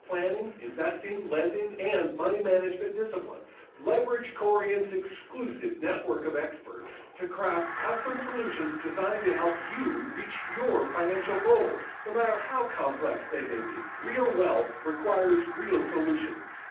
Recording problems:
off-mic speech; far
room echo; slight; dies away in 0.4 s
phone-call audio
animal sounds; loud; throughout; 8 dB below the speech

